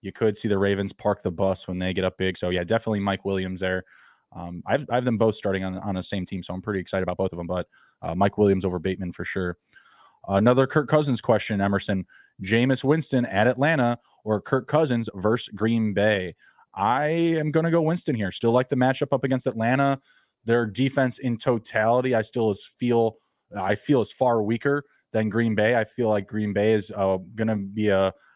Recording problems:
high frequencies cut off; severe; nothing above 4 kHz
uneven, jittery; strongly; from 1 to 28 s

